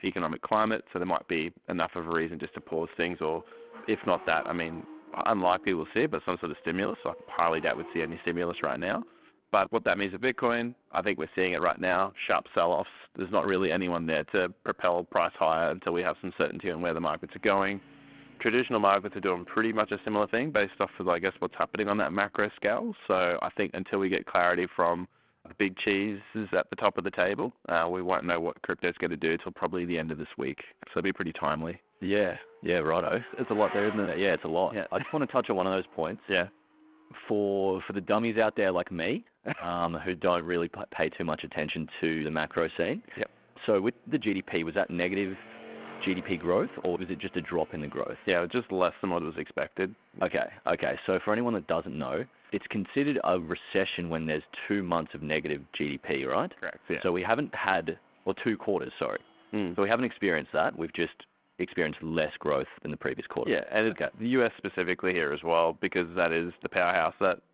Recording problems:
phone-call audio; nothing above 3.5 kHz
traffic noise; faint; throughout; 20 dB below the speech

